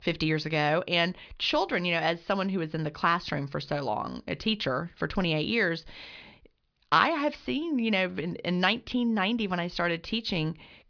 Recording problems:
high frequencies cut off; noticeable; nothing above 5.5 kHz

